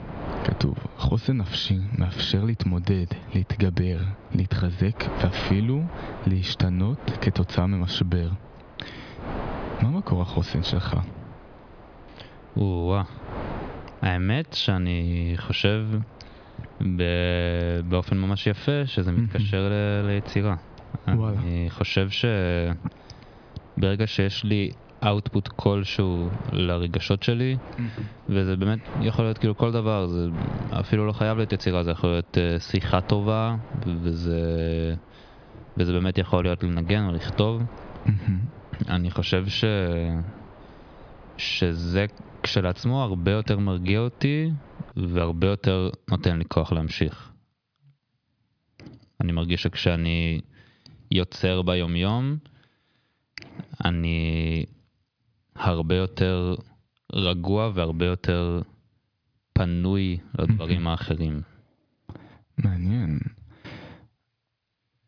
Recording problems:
high frequencies cut off; noticeable; nothing above 5.5 kHz
squashed, flat; somewhat
wind noise on the microphone; occasional gusts; until 45 s; 15 dB below the speech

